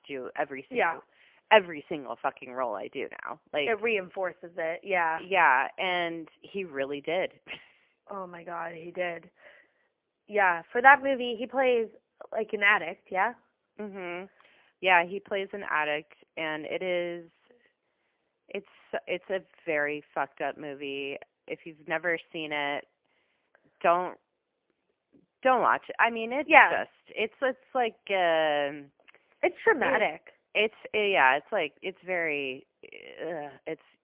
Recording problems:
phone-call audio; poor line; nothing above 3 kHz

